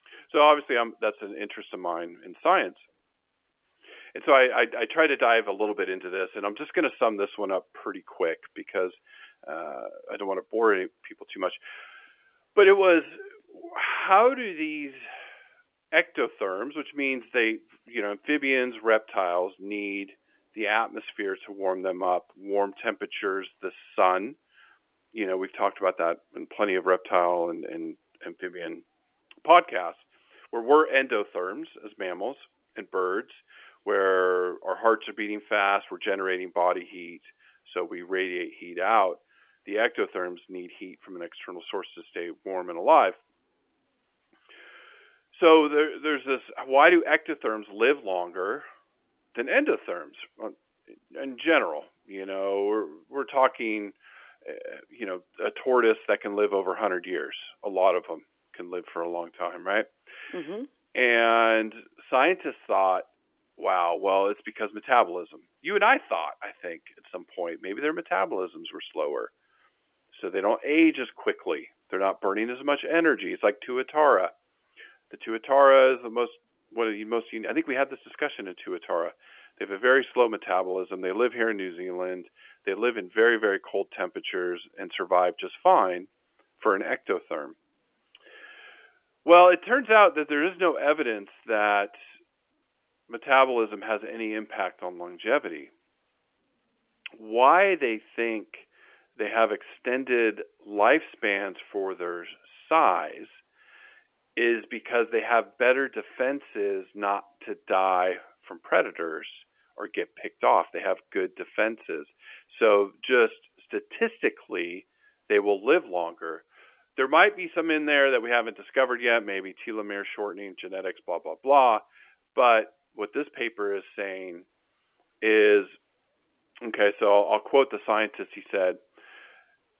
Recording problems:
phone-call audio; nothing above 3.5 kHz

